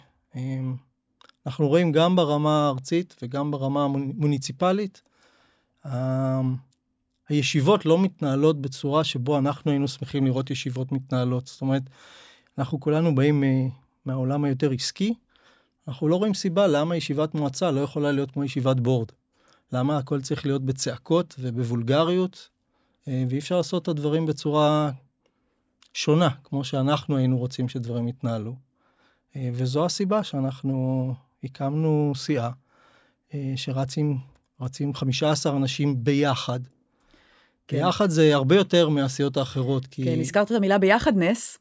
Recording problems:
high frequencies cut off; noticeable; nothing above 8 kHz

